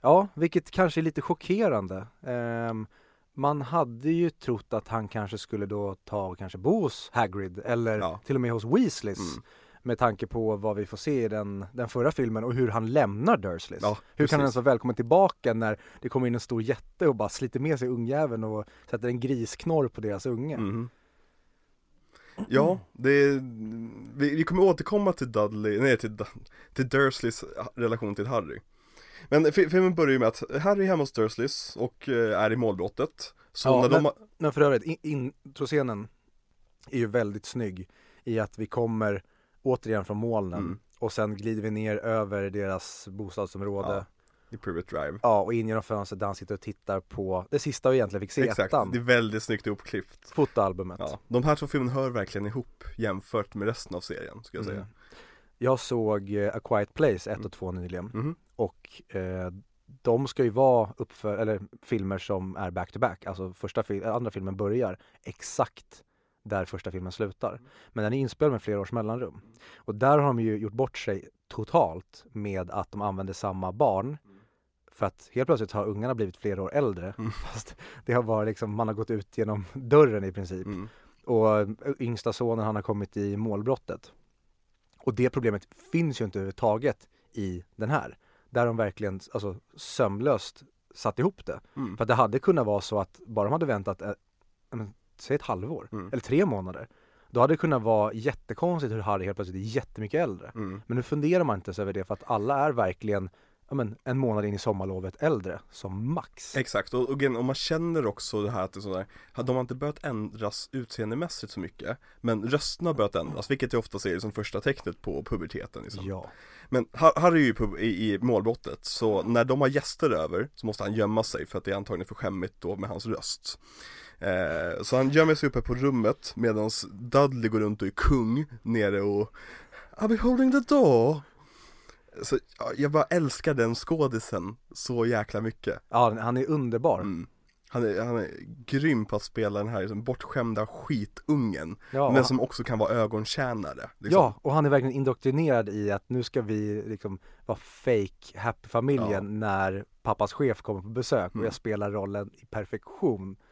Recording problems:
high frequencies cut off; noticeable; nothing above 8 kHz

